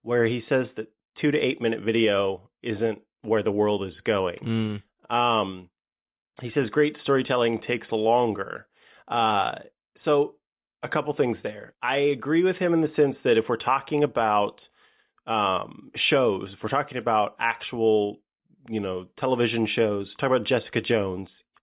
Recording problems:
high frequencies cut off; severe; nothing above 4 kHz

